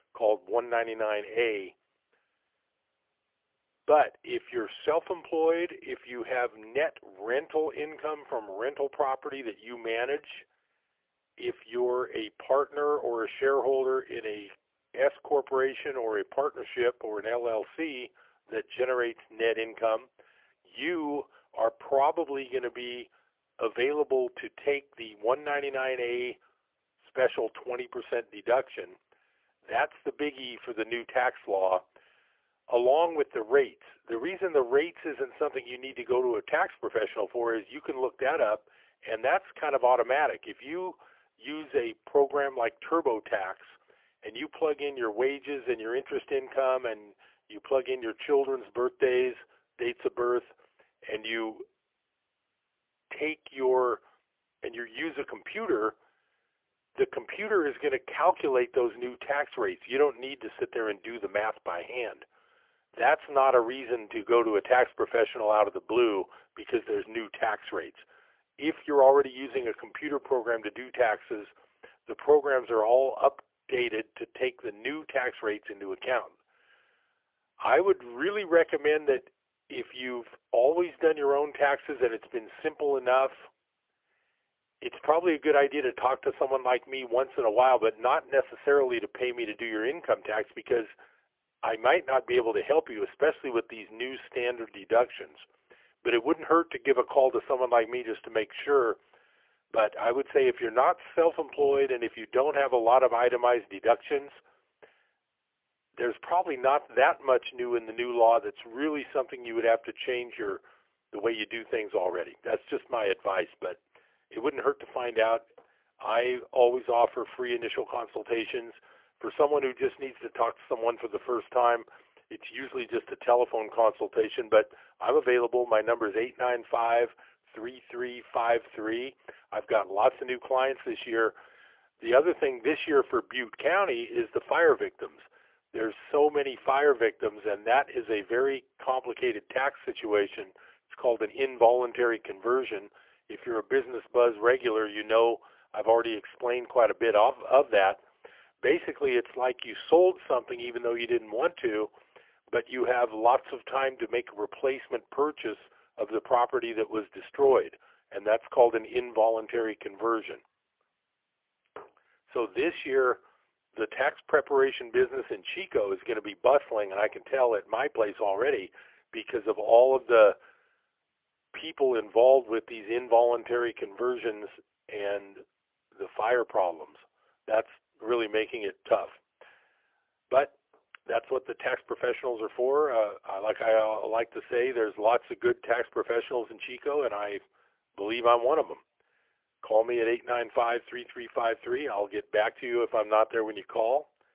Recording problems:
phone-call audio; poor line; nothing above 3.5 kHz

